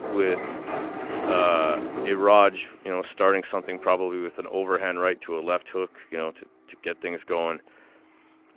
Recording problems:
phone-call audio
traffic noise; loud; throughout; 7 dB below the speech

